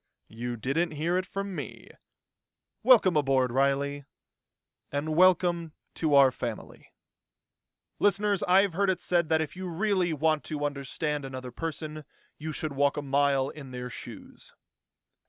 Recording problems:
high frequencies cut off; severe; nothing above 4 kHz

